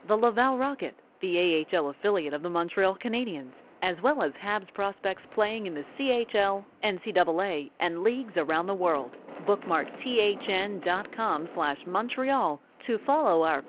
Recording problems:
phone-call audio
wind in the background; faint; throughout; 20 dB below the speech

